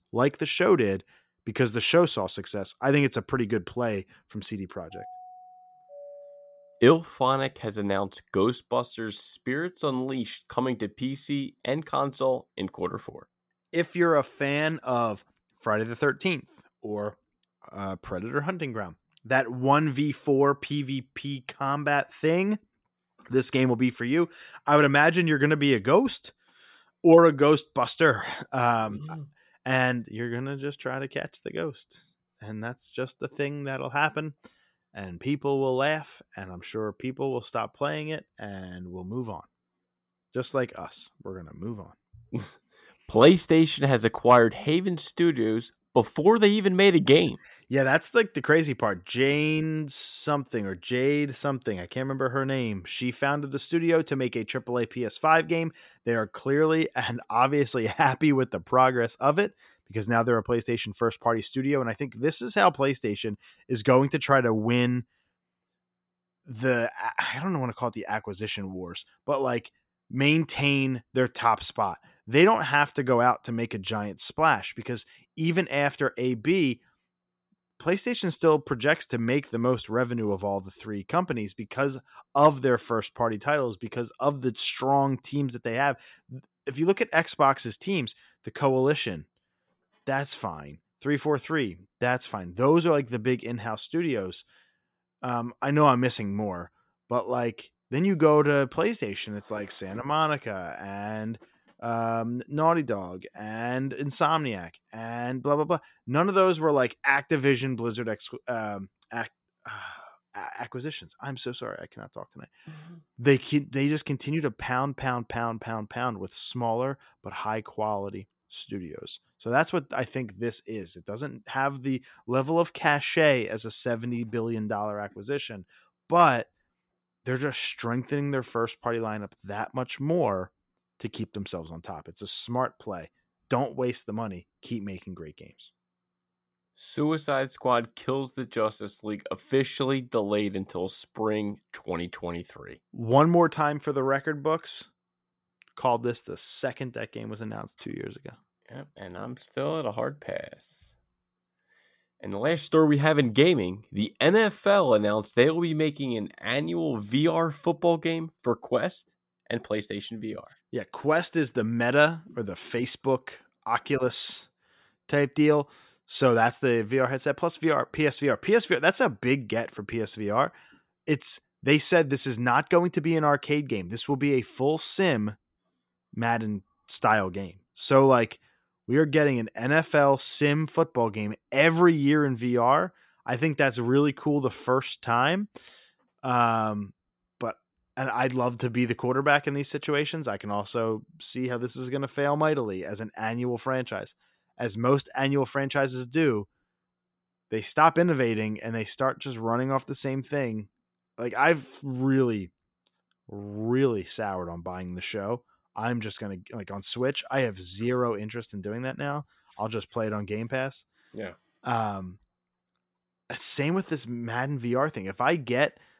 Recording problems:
high frequencies cut off; severe; nothing above 4 kHz
doorbell; faint; from 5 to 7 s; peak 20 dB below the speech

